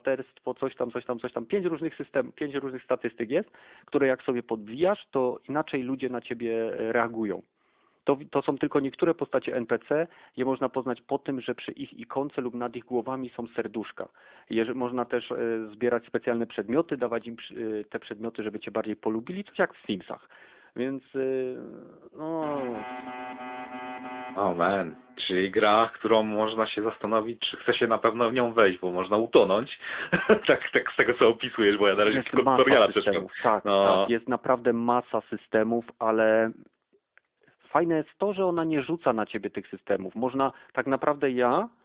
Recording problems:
phone-call audio
alarm; faint; from 22 to 25 s; peak 10 dB below the speech

